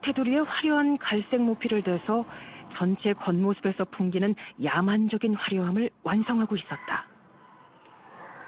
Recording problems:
phone-call audio
traffic noise; faint; throughout; 20 dB below the speech

